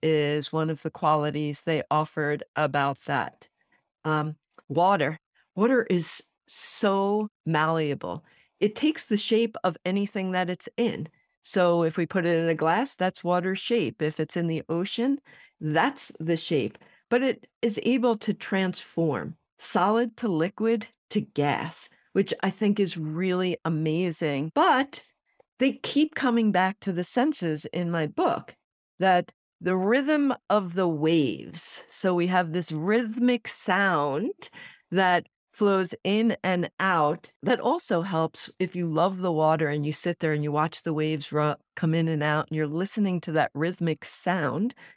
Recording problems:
high frequencies cut off; severe; nothing above 4 kHz

